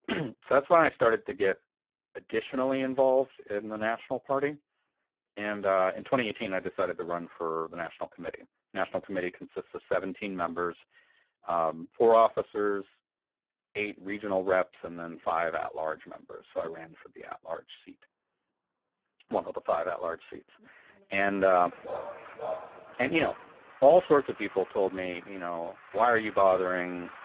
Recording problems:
phone-call audio; poor line
traffic noise; faint; from 14 s on; 20 dB below the speech
dog barking; noticeable; from 22 to 23 s; peak 9 dB below the speech

